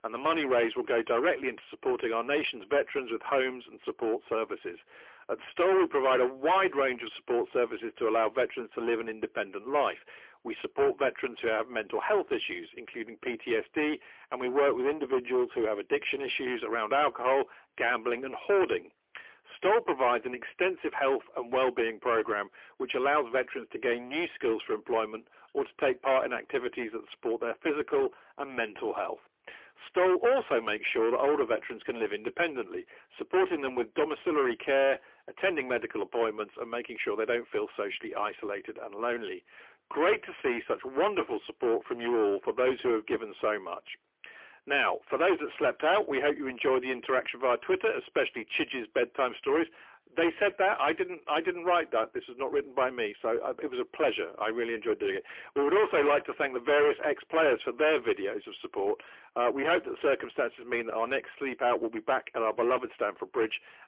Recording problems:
phone-call audio; poor line; nothing above 3.5 kHz
distortion; heavy; 13% of the sound clipped

